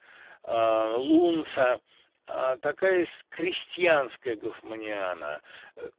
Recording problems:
phone-call audio; poor line

